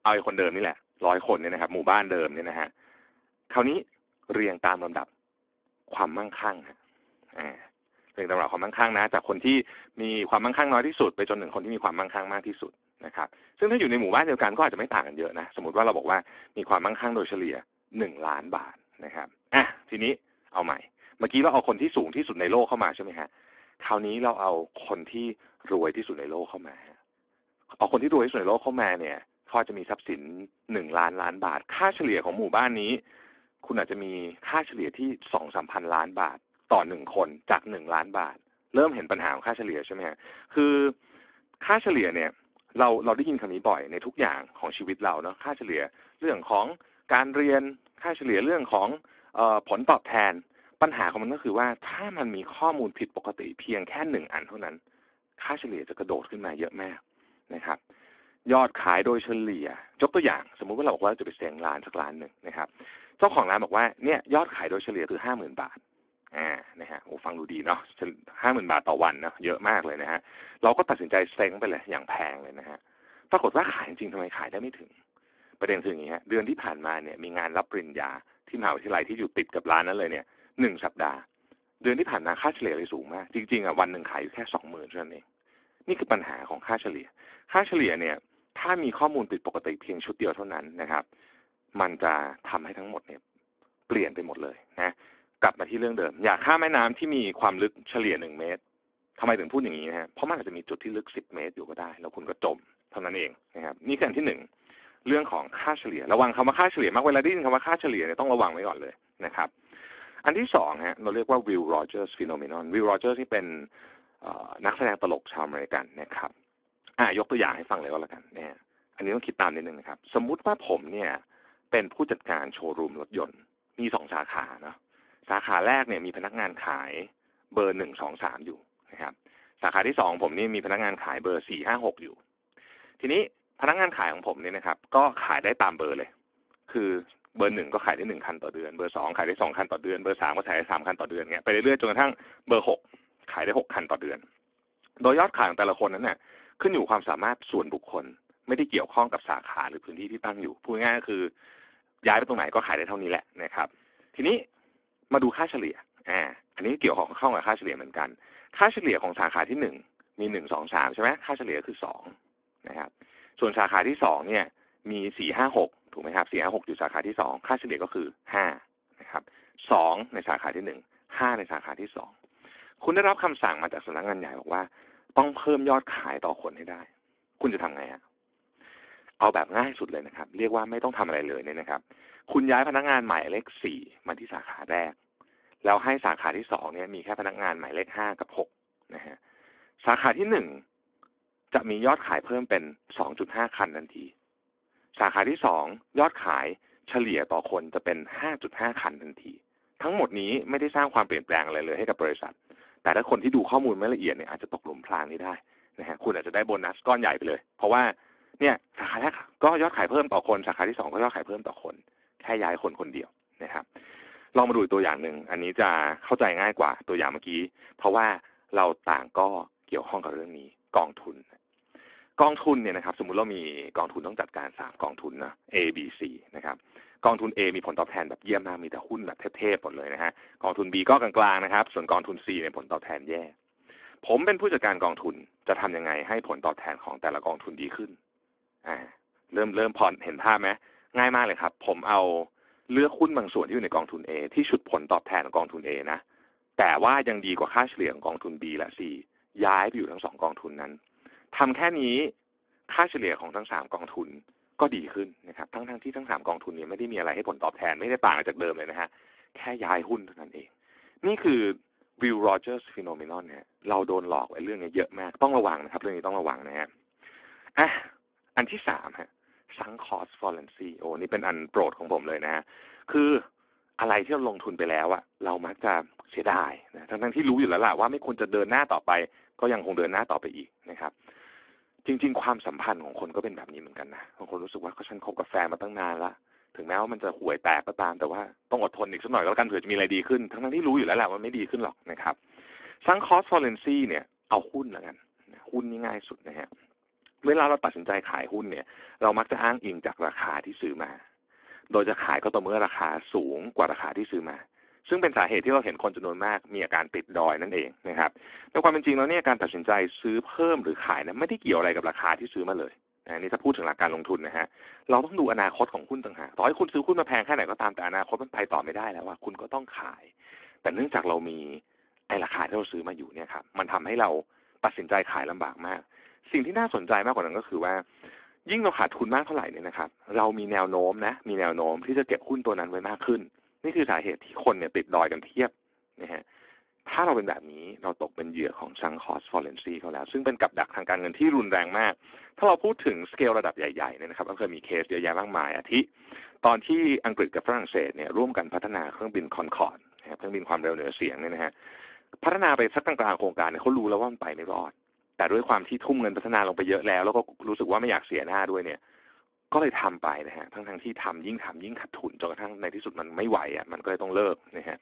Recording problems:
phone-call audio

